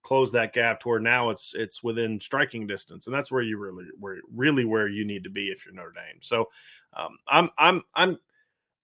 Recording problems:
high frequencies cut off; severe; nothing above 4 kHz

